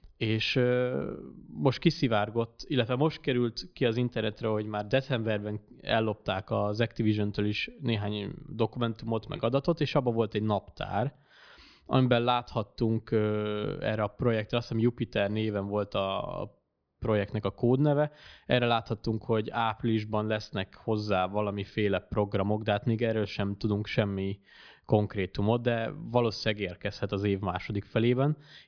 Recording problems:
high frequencies cut off; noticeable; nothing above 5.5 kHz

